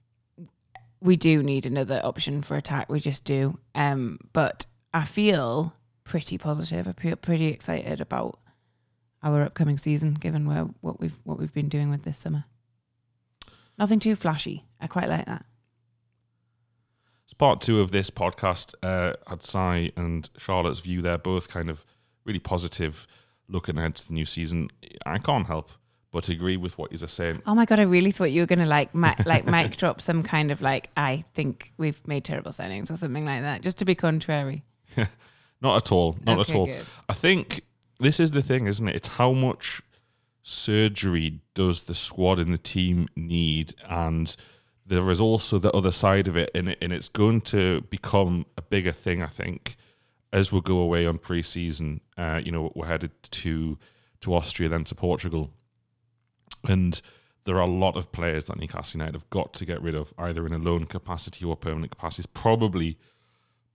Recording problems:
high frequencies cut off; severe; nothing above 4 kHz

